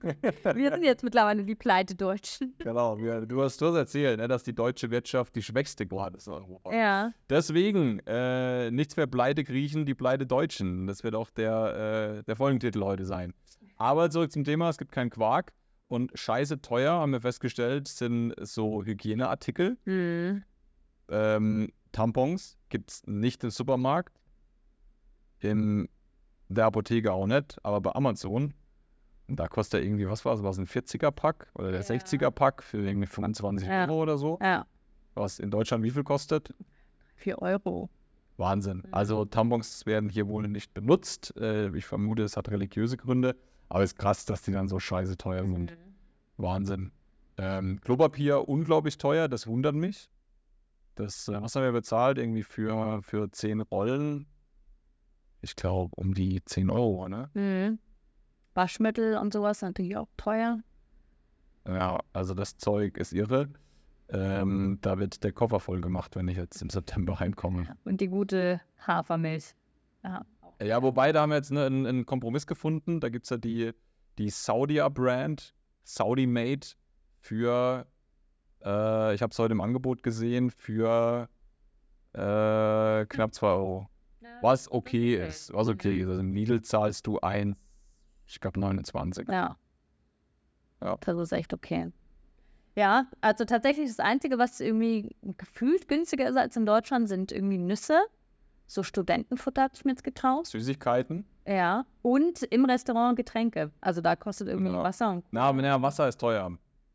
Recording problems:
high frequencies cut off; noticeable; nothing above 8 kHz

